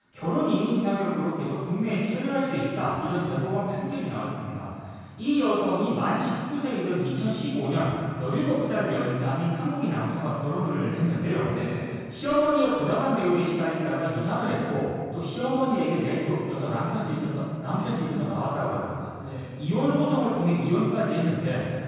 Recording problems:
room echo; strong; dies away in 2 s
off-mic speech; far
high frequencies cut off; severe; nothing above 4 kHz

